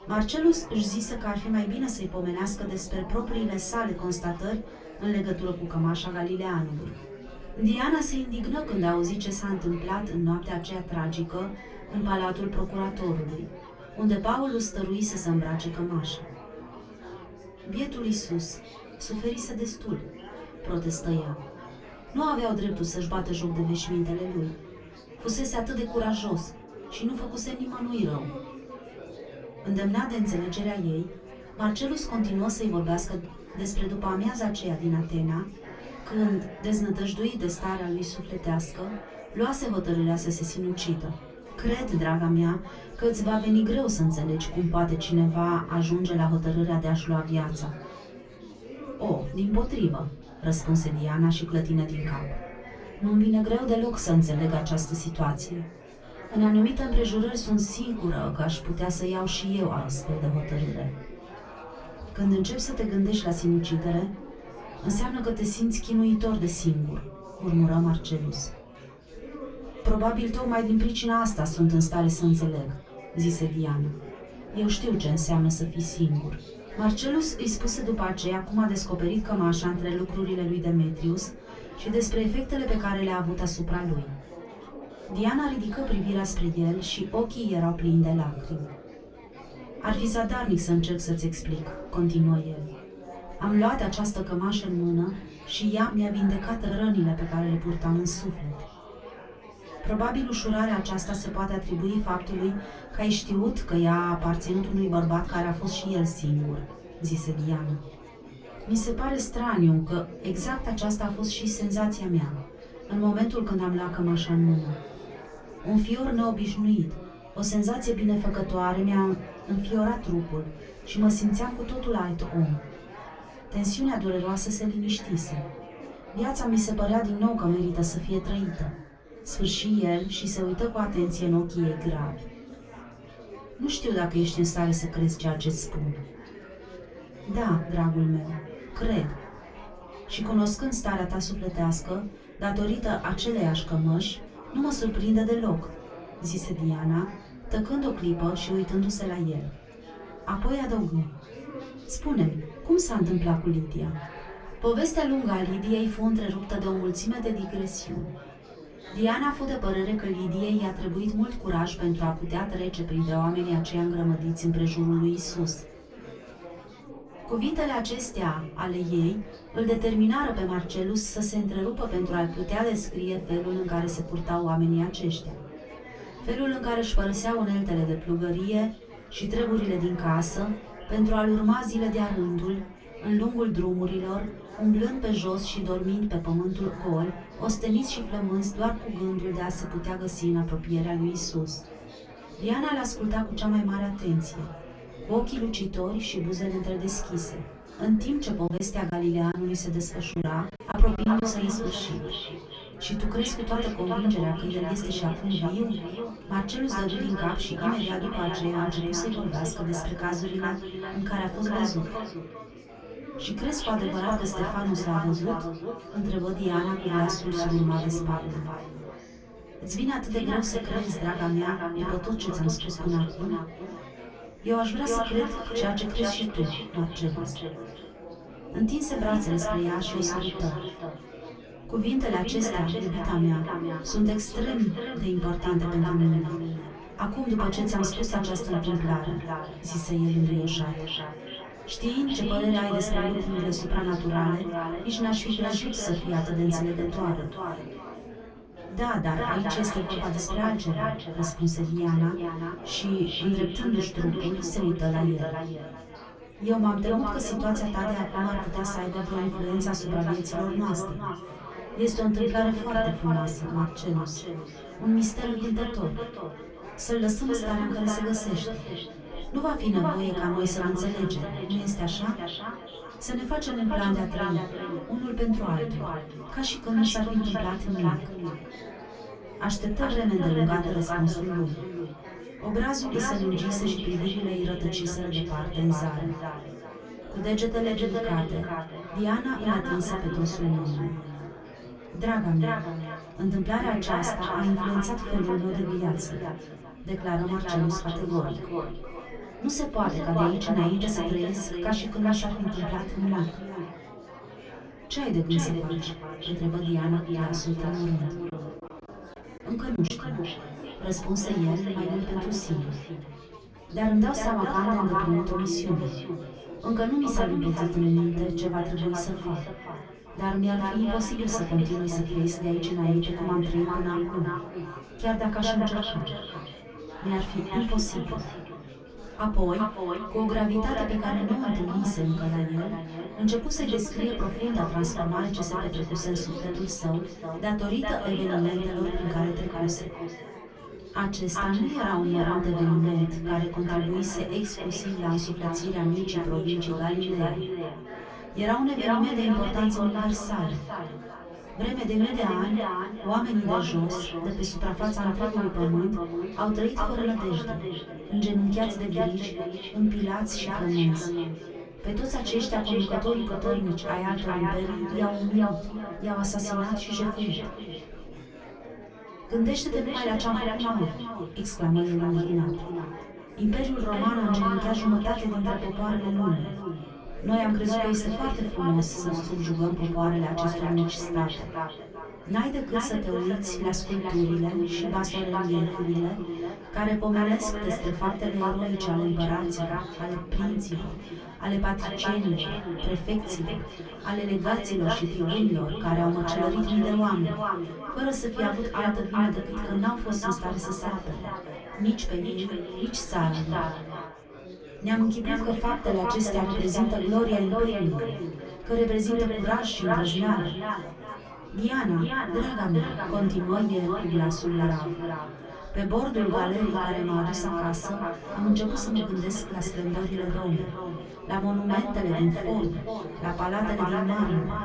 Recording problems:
echo of what is said; strong; from 3:21 on; 400 ms later, 6 dB below the speech
off-mic speech; far
high frequencies cut off; noticeable; nothing above 8 kHz
room echo; very slight; dies away in 0.2 s
chatter from many people; noticeable; throughout; 15 dB below the speech
choppy; very; from 3:18 to 3:21 and at 5:10; 8% of the speech affected

